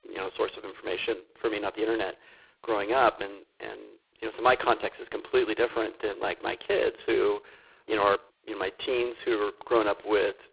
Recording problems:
phone-call audio; poor line; nothing above 4 kHz

